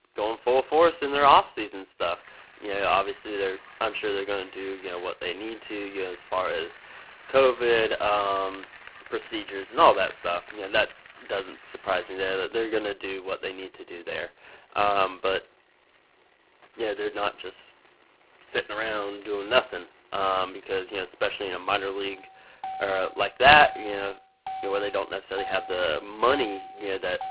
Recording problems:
phone-call audio; poor line; nothing above 4 kHz
traffic noise; noticeable; throughout; 15 dB below the speech

